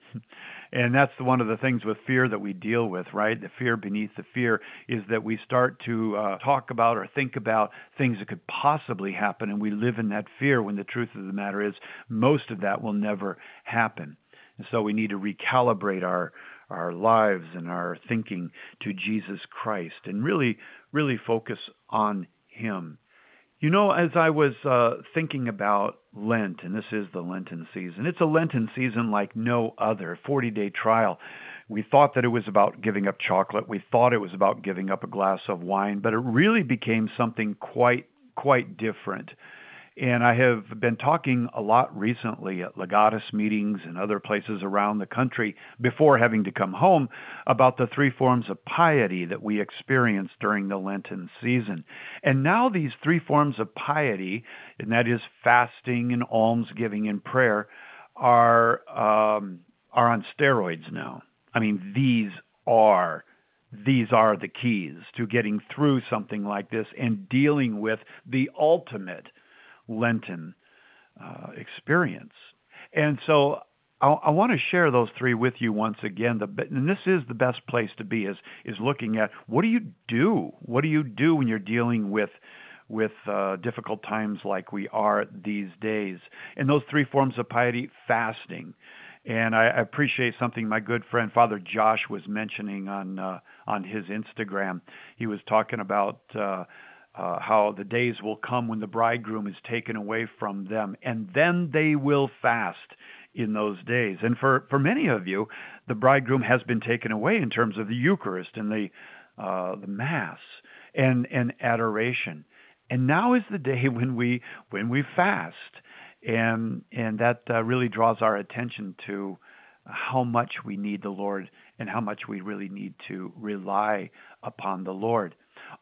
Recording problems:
phone-call audio

